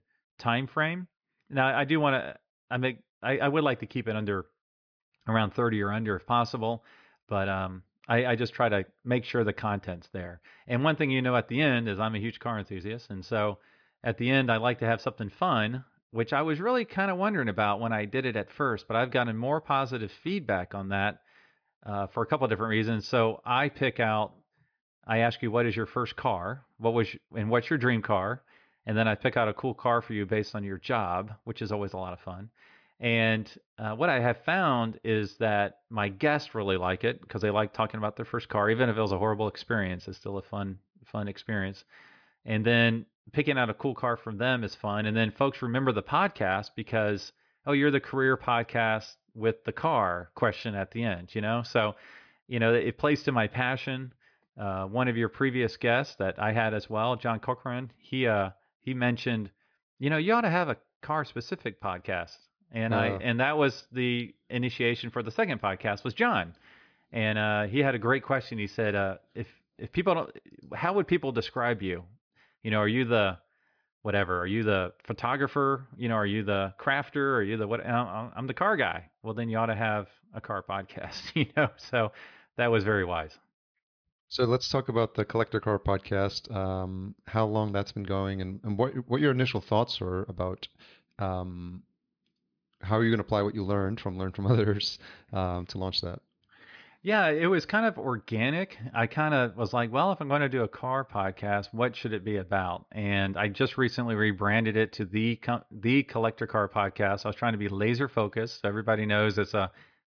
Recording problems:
high frequencies cut off; noticeable; nothing above 5.5 kHz

